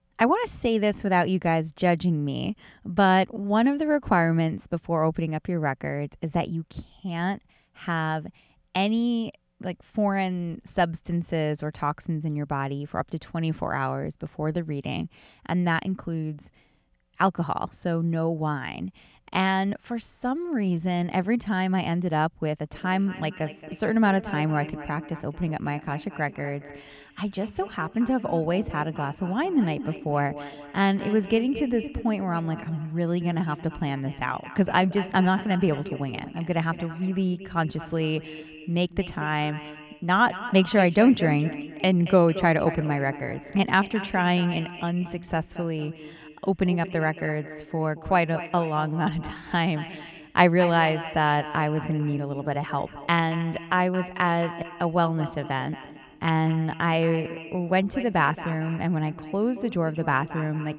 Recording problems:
high frequencies cut off; severe; nothing above 4 kHz
echo of what is said; noticeable; from 23 s on; 230 ms later, 15 dB below the speech

